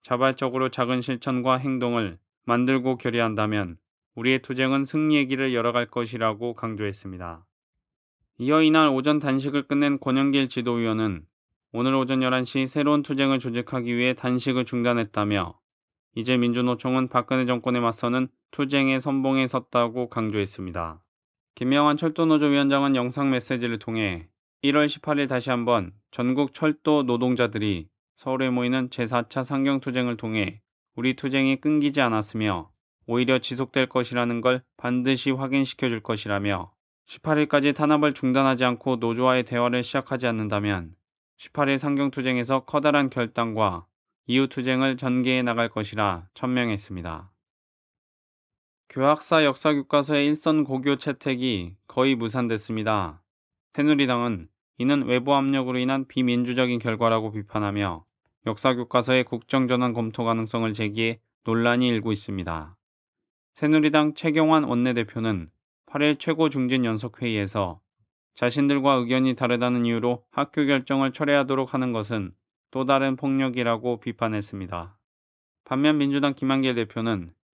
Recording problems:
high frequencies cut off; severe; nothing above 4 kHz

